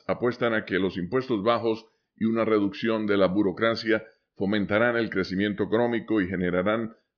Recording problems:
high frequencies cut off; noticeable; nothing above 5.5 kHz

